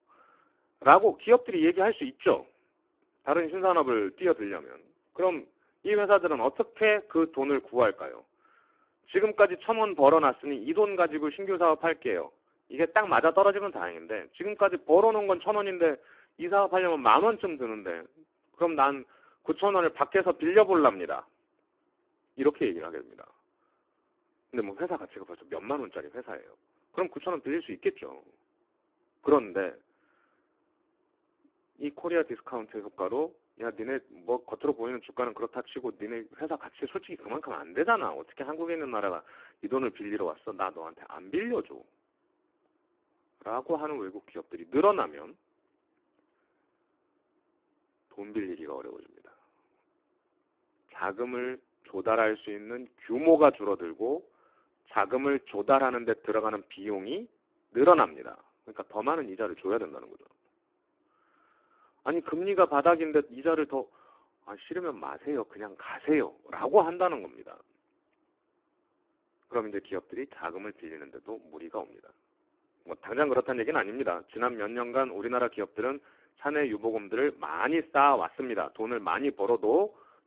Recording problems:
phone-call audio; poor line

